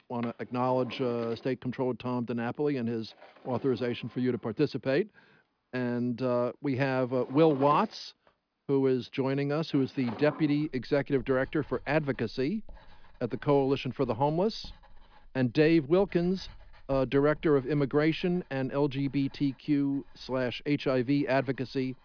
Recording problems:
high frequencies cut off; noticeable; nothing above 5 kHz
garbled, watery; slightly
household noises; faint; throughout; 20 dB below the speech

